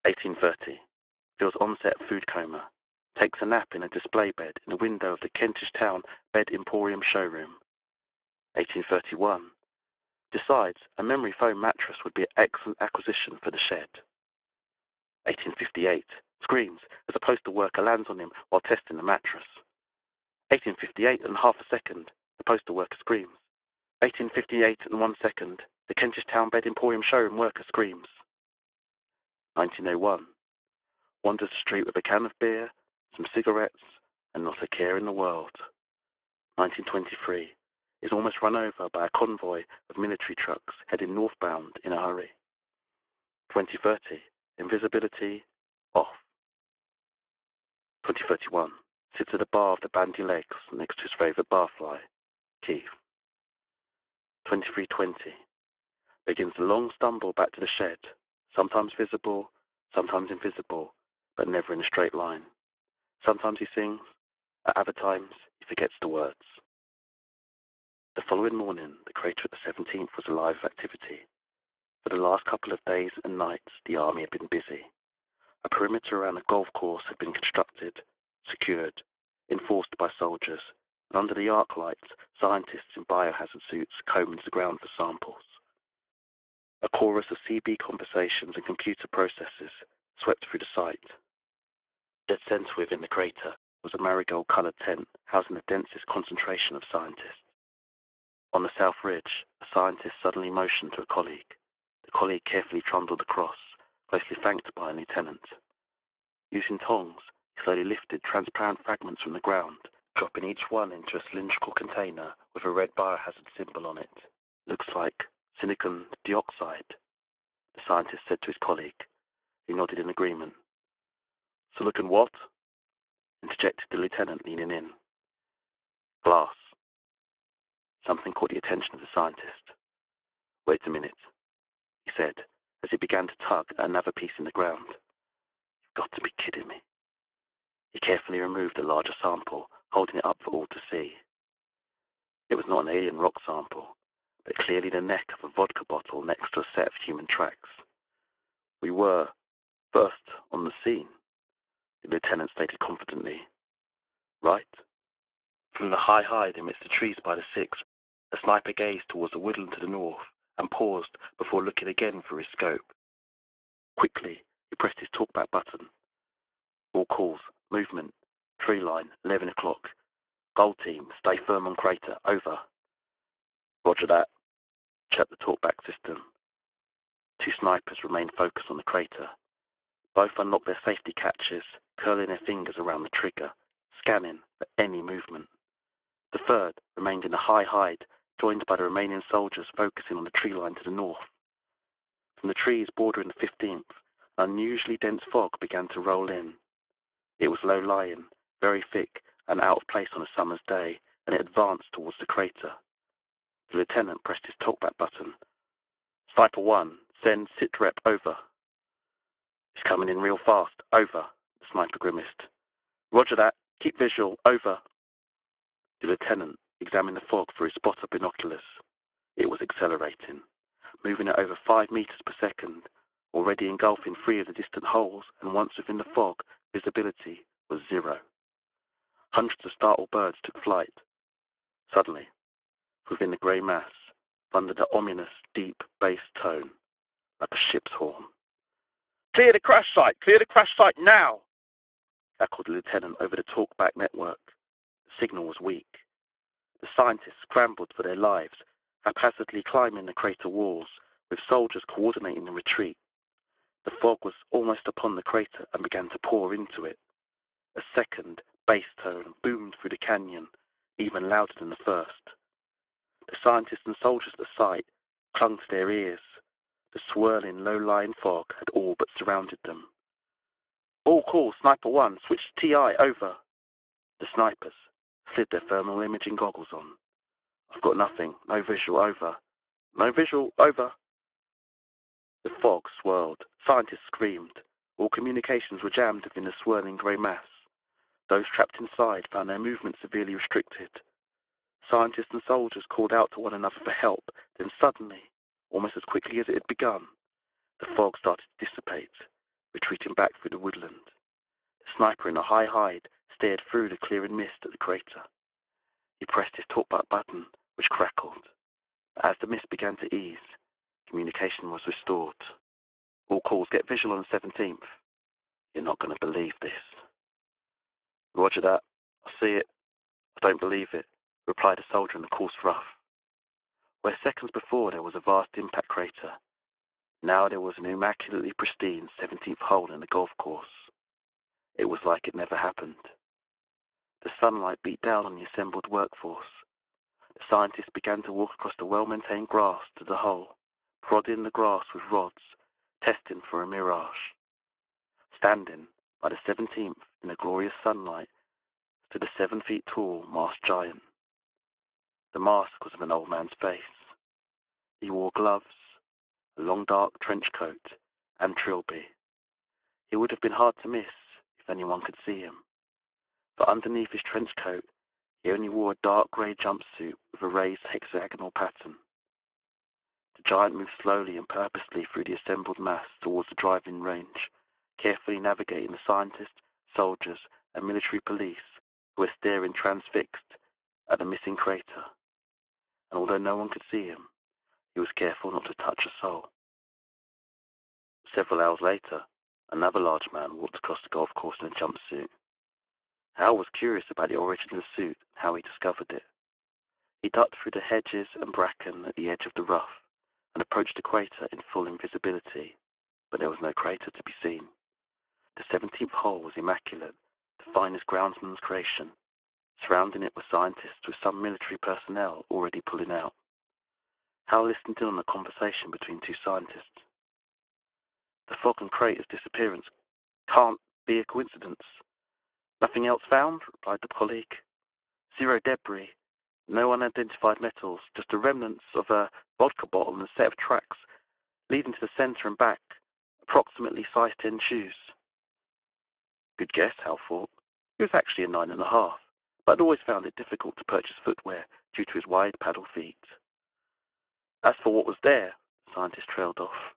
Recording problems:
phone-call audio

